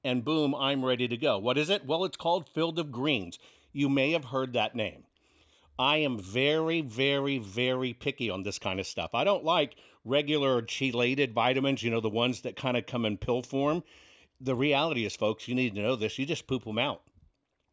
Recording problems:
high frequencies cut off; noticeable; nothing above 8 kHz

